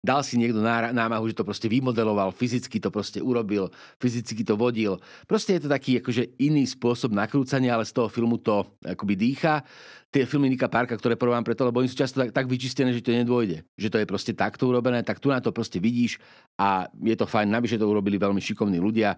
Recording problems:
high frequencies cut off; noticeable; nothing above 8 kHz

